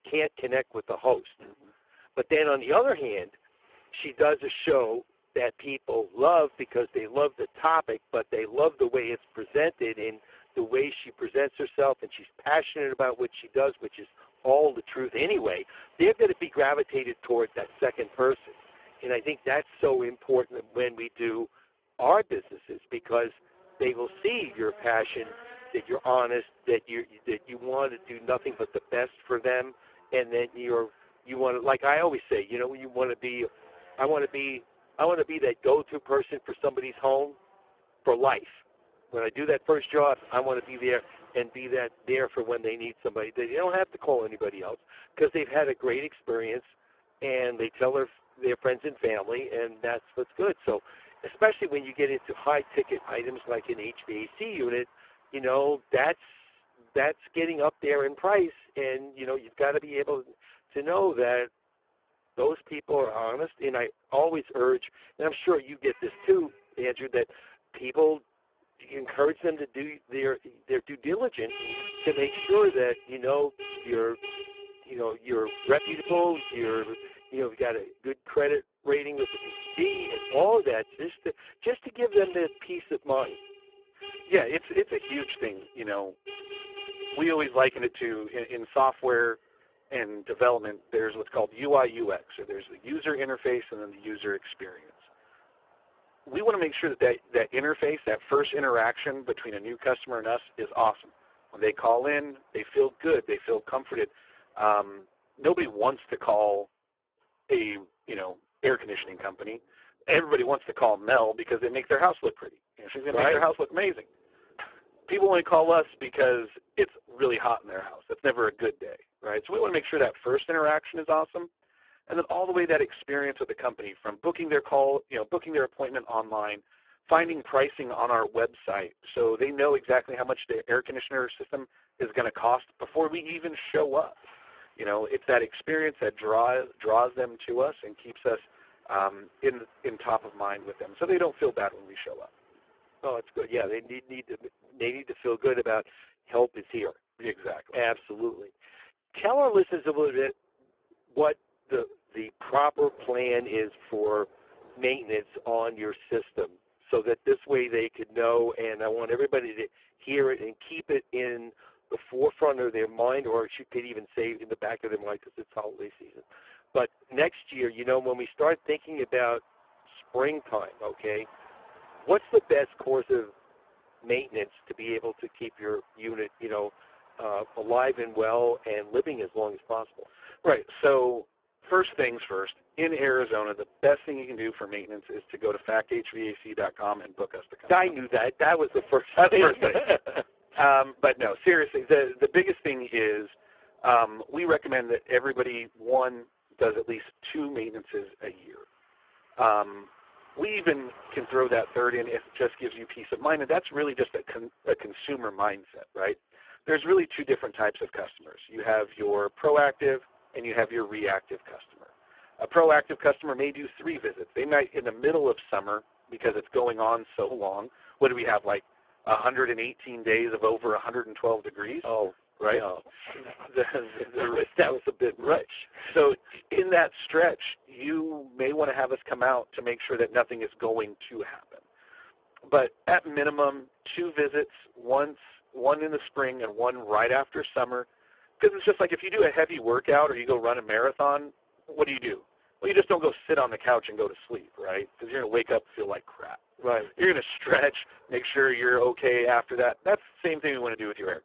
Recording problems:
phone-call audio; poor line
traffic noise; faint; throughout; 20 dB below the speech

